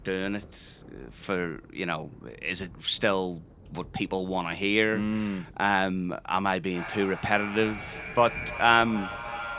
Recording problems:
echo of what is said; strong; from 6.5 s on; 310 ms later, 9 dB below the speech
high frequencies cut off; severe; nothing above 4 kHz
rain or running water; faint; throughout; 25 dB below the speech

